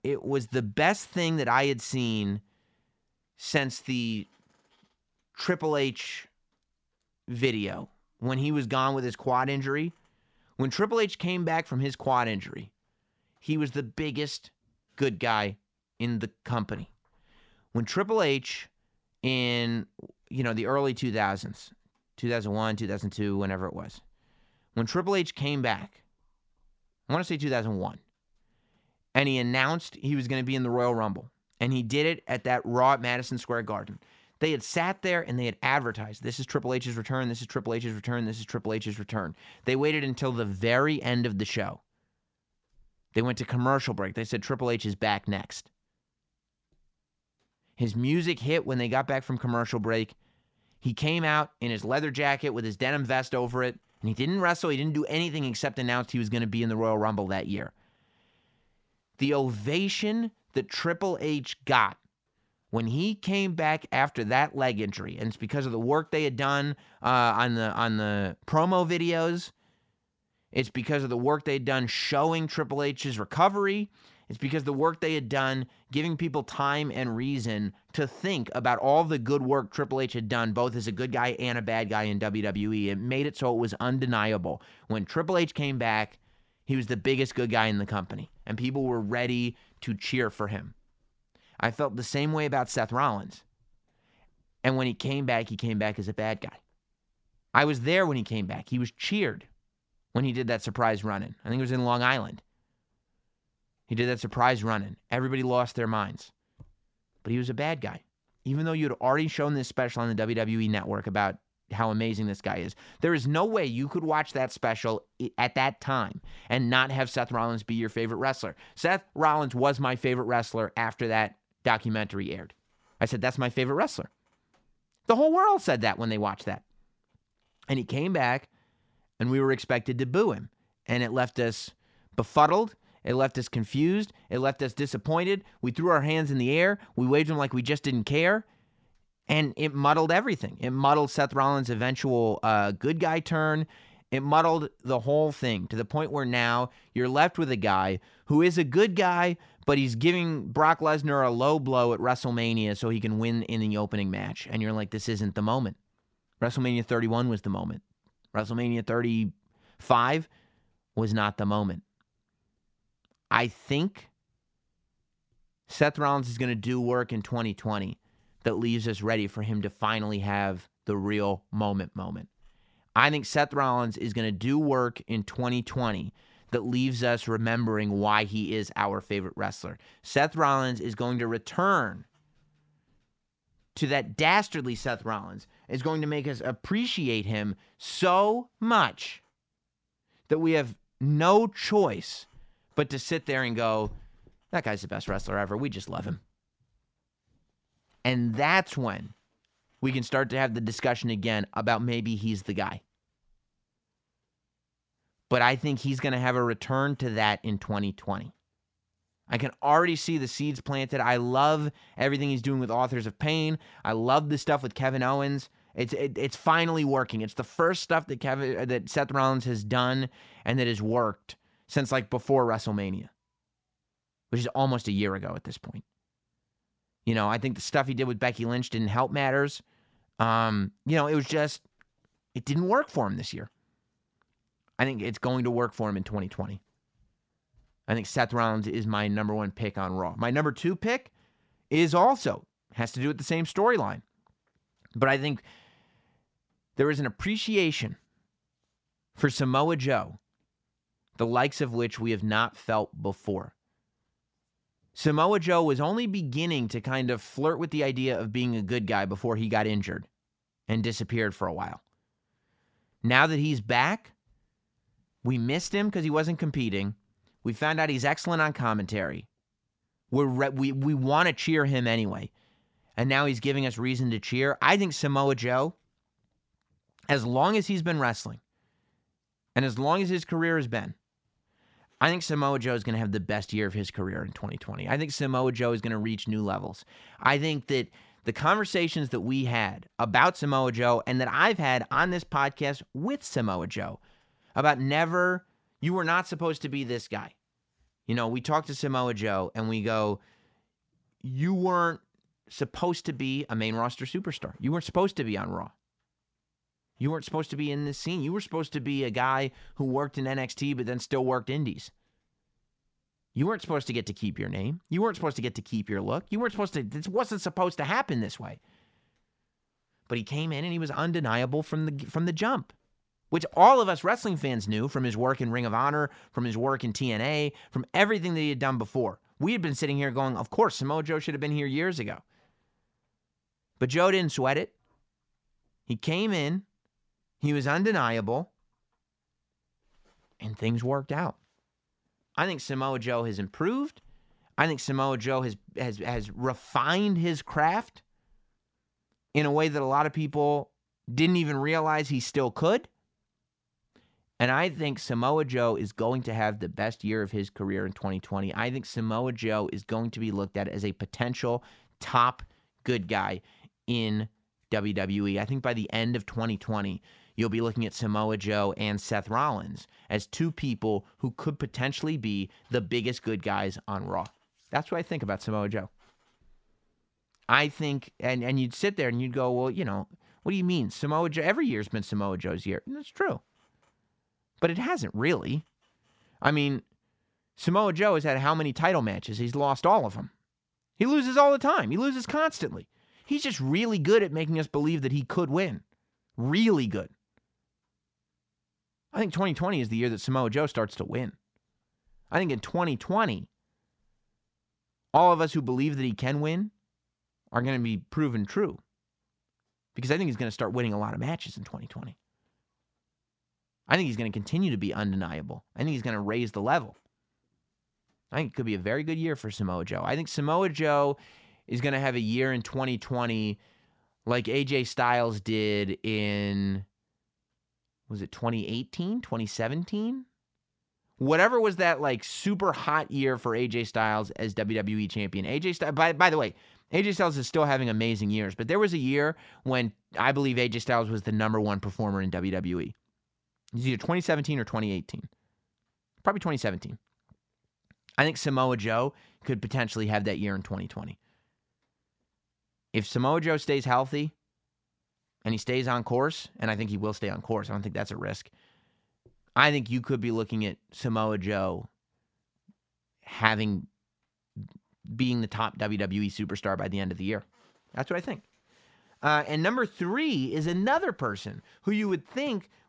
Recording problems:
high frequencies cut off; noticeable; nothing above 8 kHz

